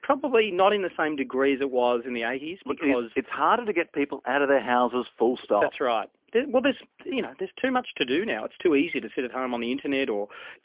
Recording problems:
phone-call audio; poor line; nothing above 3.5 kHz

